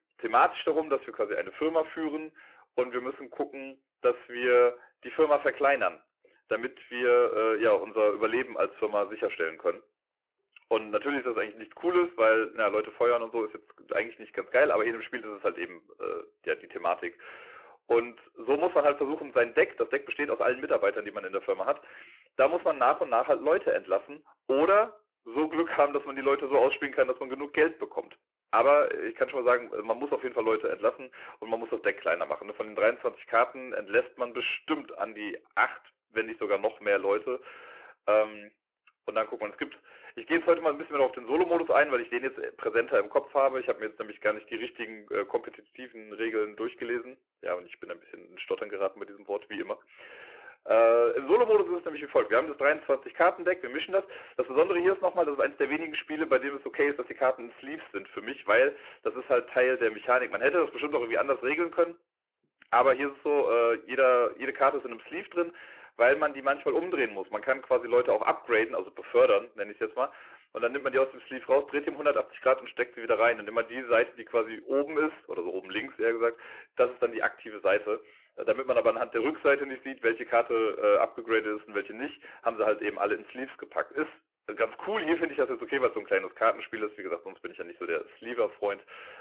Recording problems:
phone-call audio
distortion; slight; 10 dB below the speech

